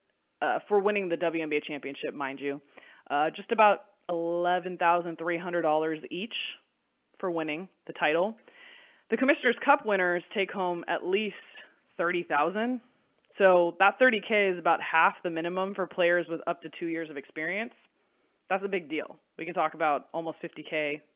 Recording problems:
phone-call audio

